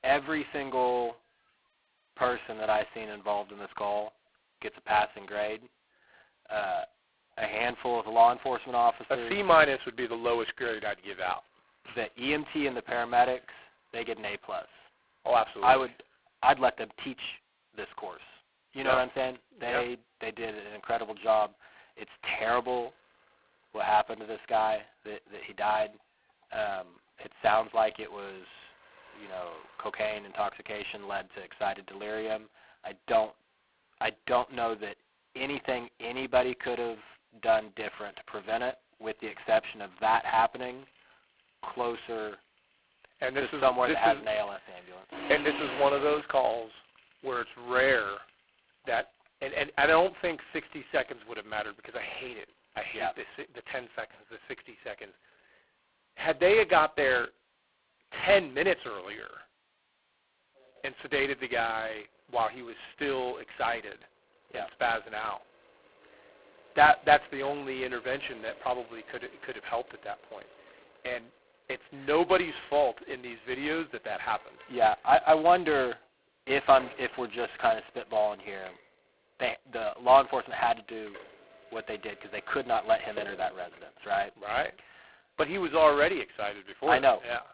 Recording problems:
phone-call audio; poor line; nothing above 4 kHz
traffic noise; faint; throughout; 30 dB below the speech
jangling keys; noticeable; from 45 to 46 s; peak 5 dB below the speech

